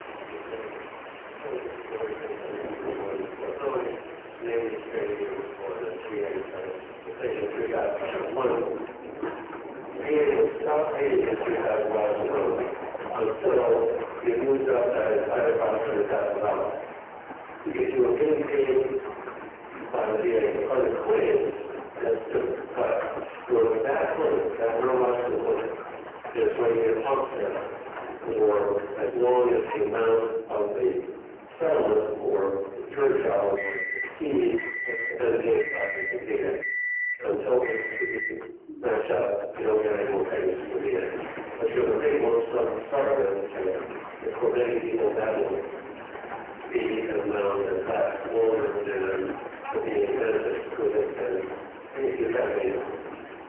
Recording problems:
phone-call audio; poor line
distortion; heavy; 5 dB below the speech
off-mic speech; far
room echo; noticeable; dies away in 0.8 s
household noises; loud; throughout; 9 dB below the speech
rain or running water; noticeable; until 16 s; 10 dB below the speech

